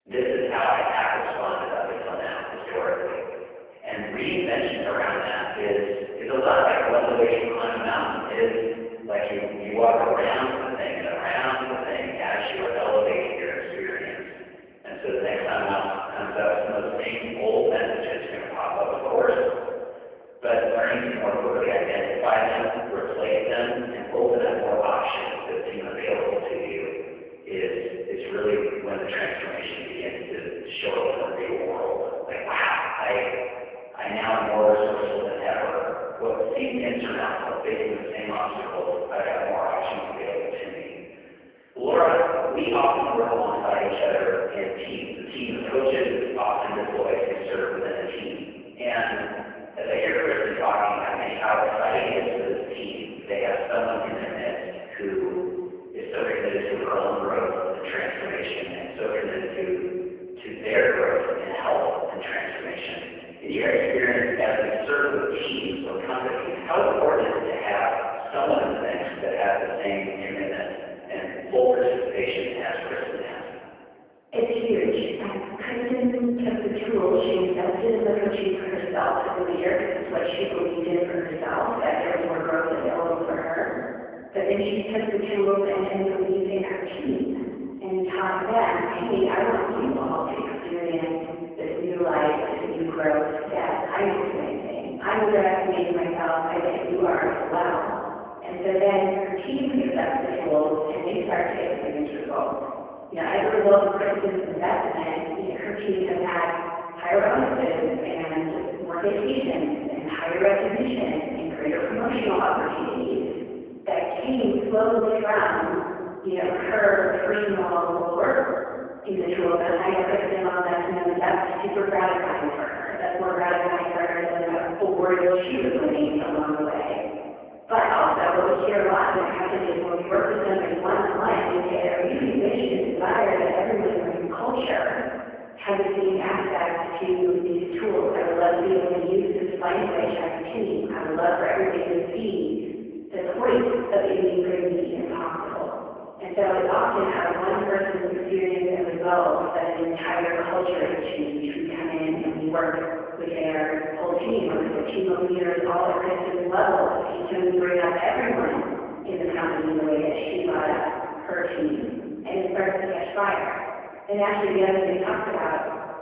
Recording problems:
phone-call audio; poor line
room echo; strong; dies away in 1.8 s
off-mic speech; far

